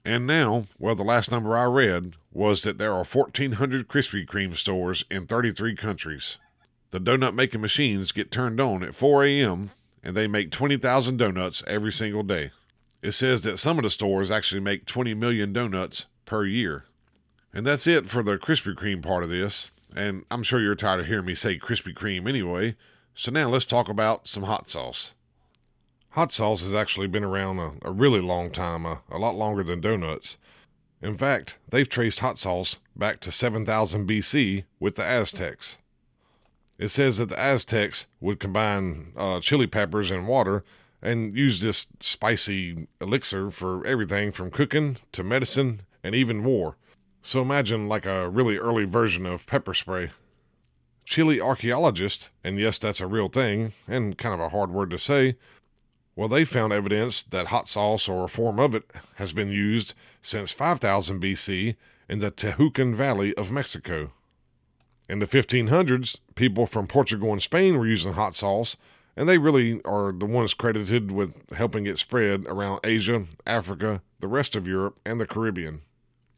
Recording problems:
high frequencies cut off; severe; nothing above 4 kHz

